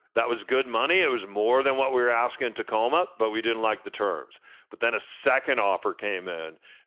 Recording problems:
phone-call audio

